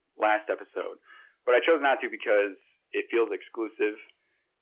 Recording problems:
phone-call audio
distortion; slight; 2% of the sound clipped

